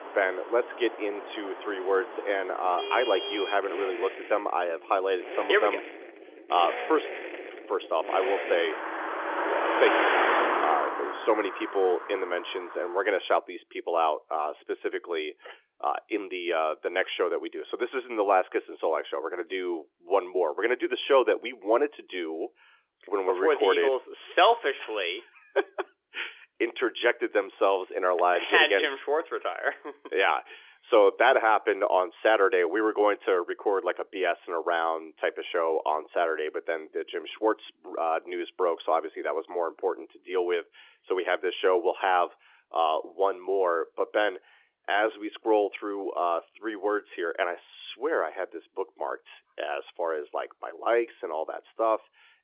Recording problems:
phone-call audio; nothing above 3.5 kHz
traffic noise; loud; until 13 s; 4 dB below the speech

